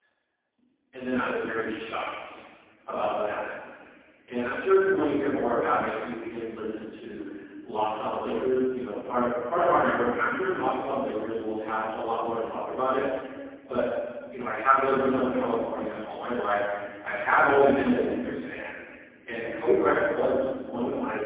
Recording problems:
phone-call audio; poor line
room echo; strong; dies away in 1.4 s
off-mic speech; far

